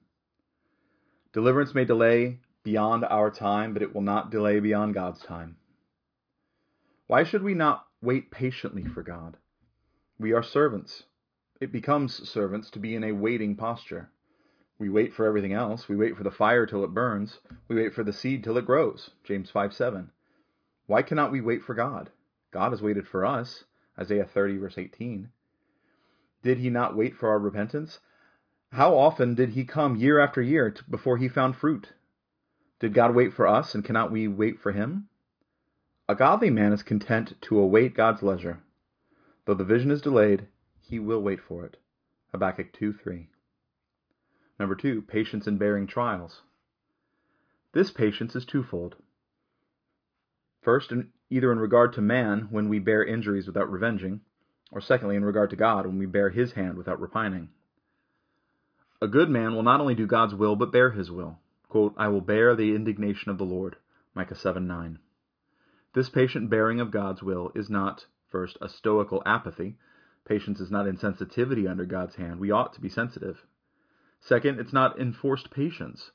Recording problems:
high frequencies cut off; noticeable; nothing above 5.5 kHz

